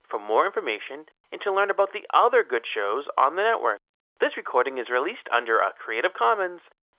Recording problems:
phone-call audio; nothing above 3.5 kHz

